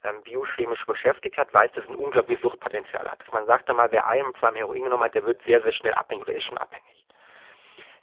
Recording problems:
phone-call audio; poor line; nothing above 3.5 kHz

